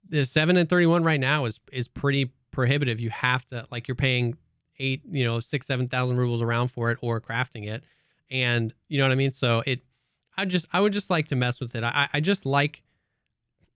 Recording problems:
high frequencies cut off; severe; nothing above 4 kHz

